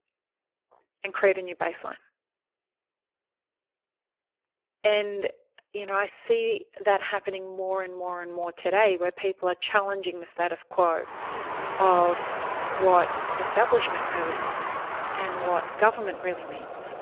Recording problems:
phone-call audio; poor line
traffic noise; loud; from 11 s on; 5 dB below the speech

